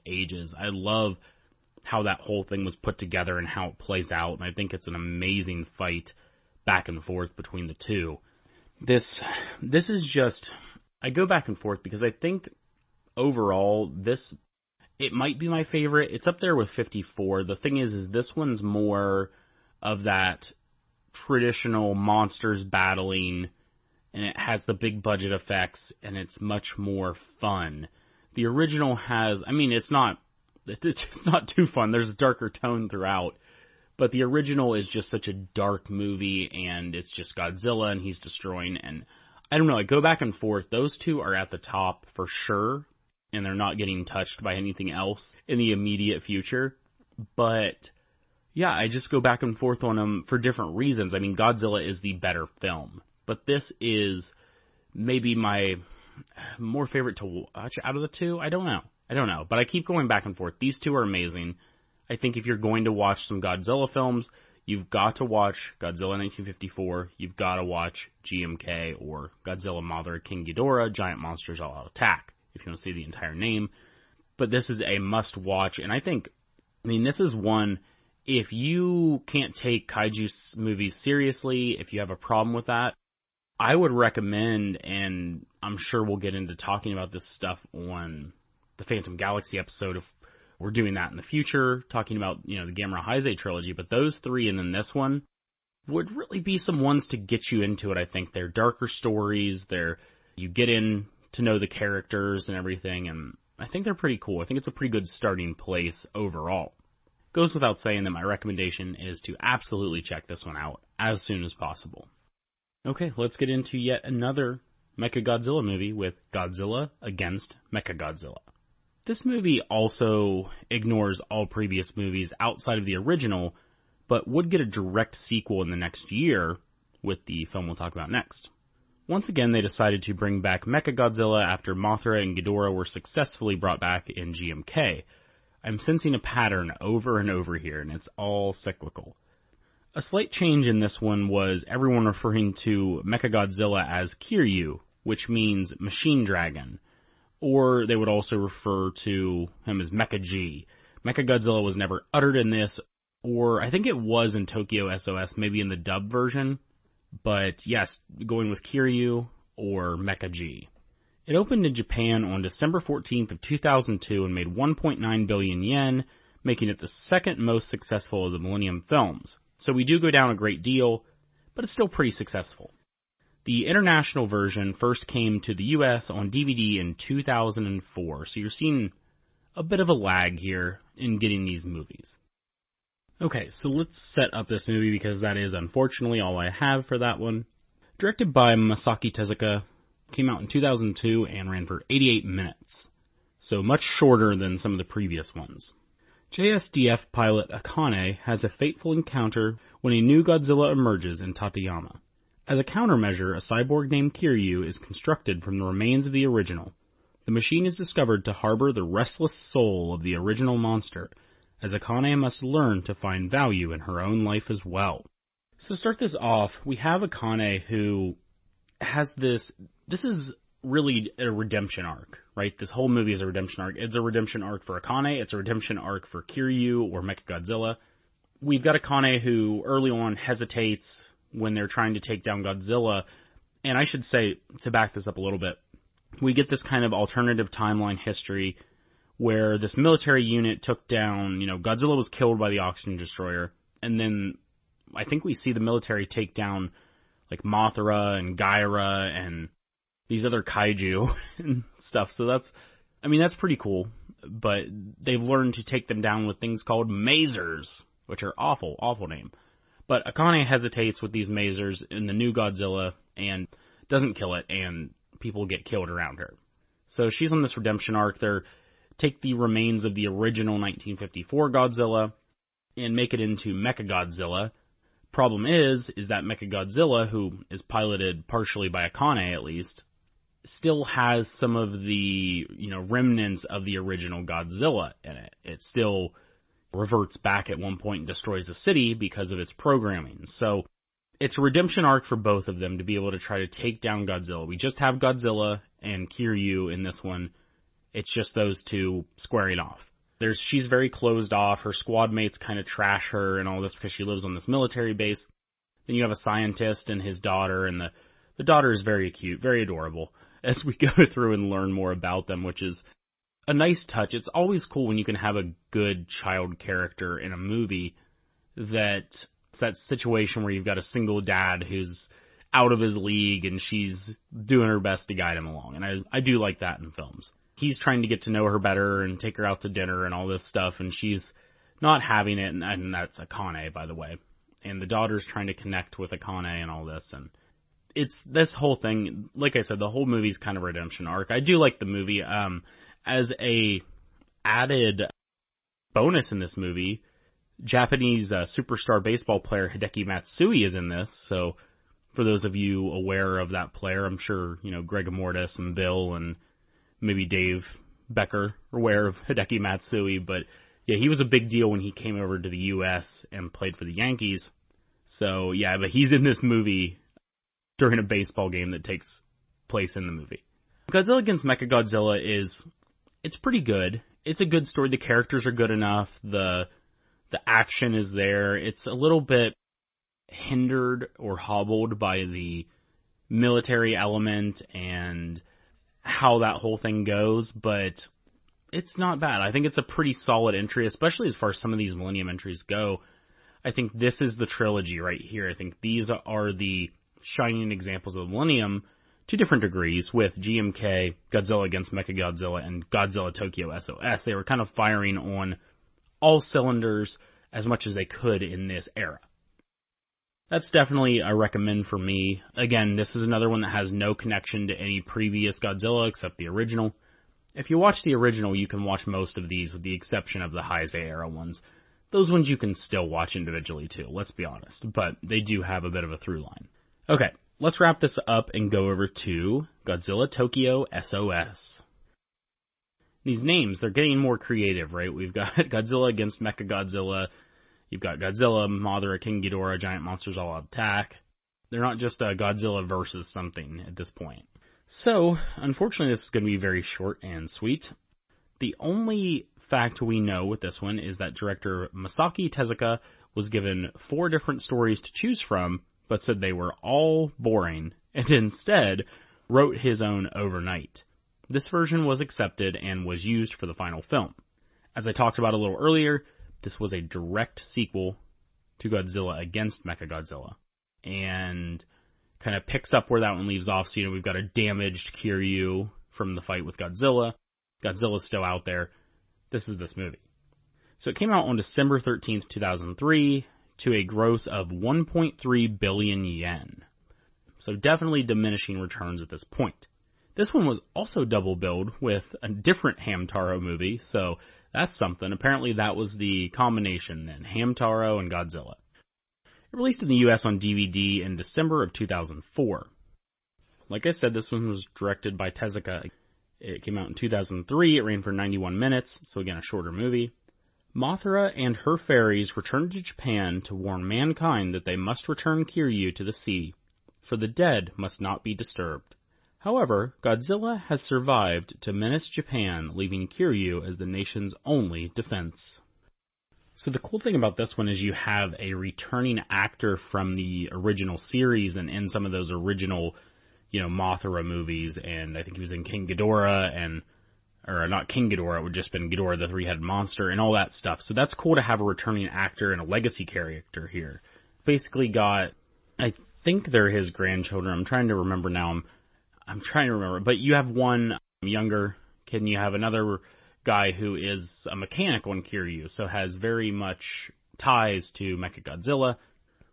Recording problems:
high frequencies cut off; severe; nothing above 3.5 kHz
garbled, watery; slightly

